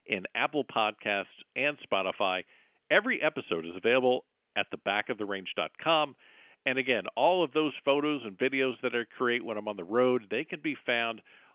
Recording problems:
phone-call audio; nothing above 3.5 kHz

